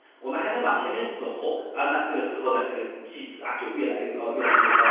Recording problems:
room echo; strong; dies away in 1.3 s
off-mic speech; far
phone-call audio
alarms or sirens; very faint; throughout; 4 dB above the speech

